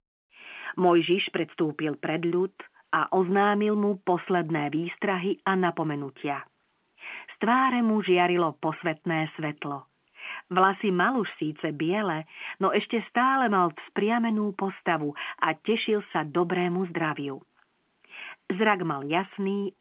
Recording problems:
phone-call audio; nothing above 3.5 kHz

